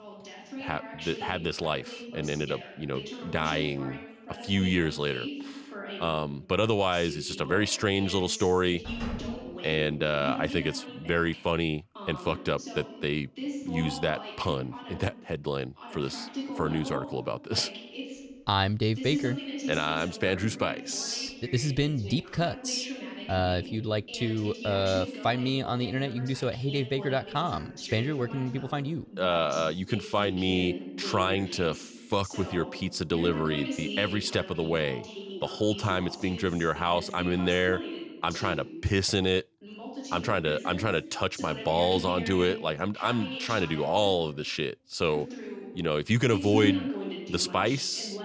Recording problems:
high frequencies cut off; noticeable; nothing above 8 kHz
voice in the background; loud; throughout; 10 dB below the speech
door banging; noticeable; at 9 s; peak 9 dB below the speech

